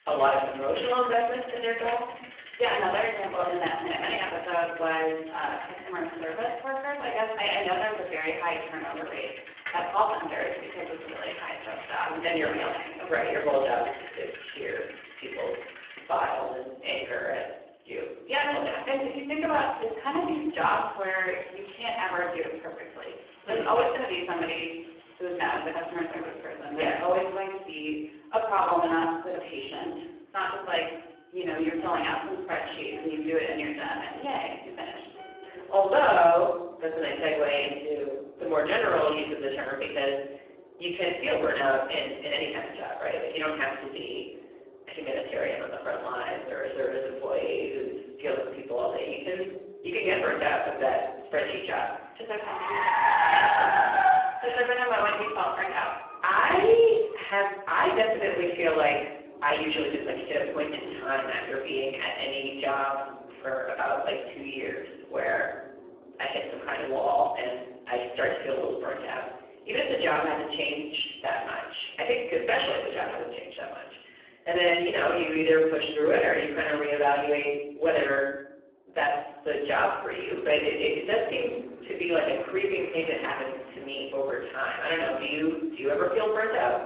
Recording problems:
phone-call audio; poor line
off-mic speech; far
room echo; noticeable; dies away in 0.7 s
traffic noise; loud; throughout; 6 dB below the speech

